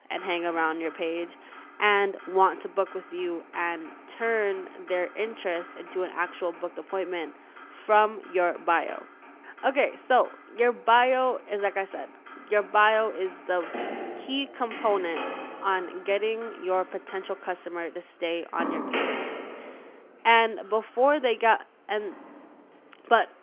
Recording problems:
phone-call audio; nothing above 3 kHz
traffic noise; noticeable; throughout; 15 dB below the speech

